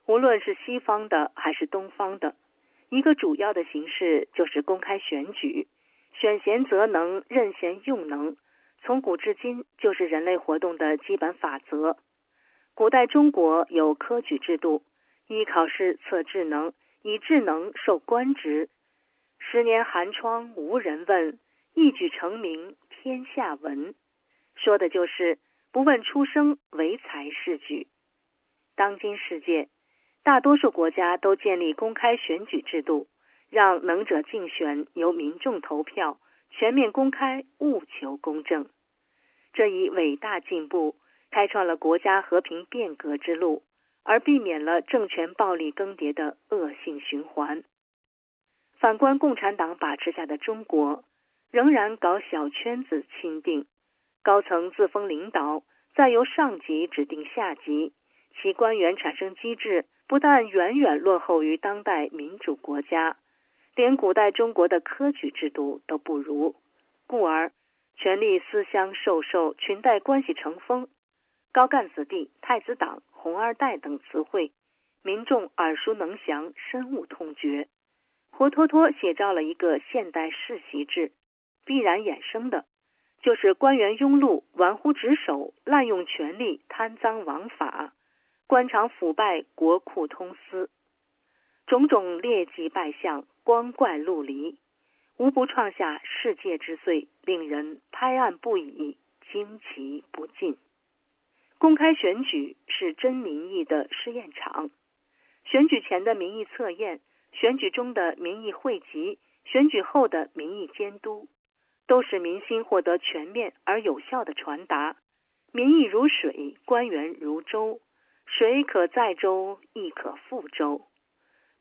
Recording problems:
phone-call audio; nothing above 3 kHz

